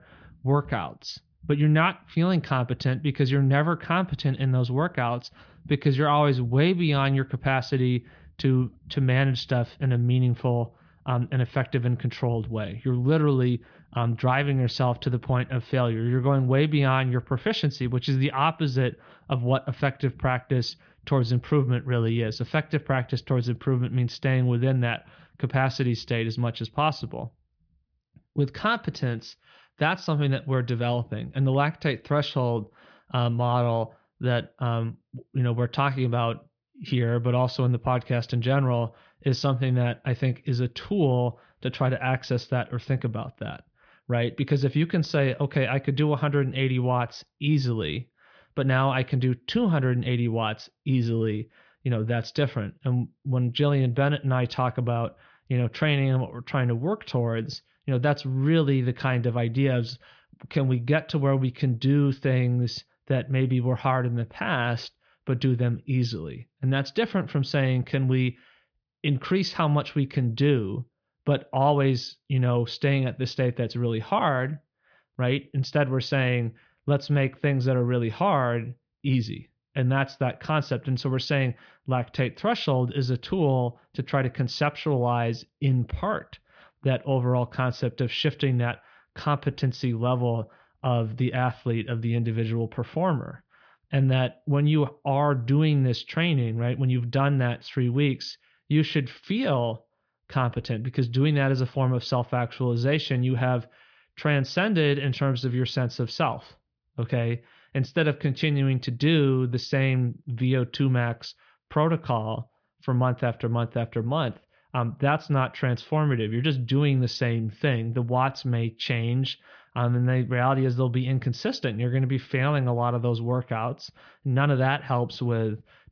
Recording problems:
high frequencies cut off; noticeable; nothing above 5.5 kHz

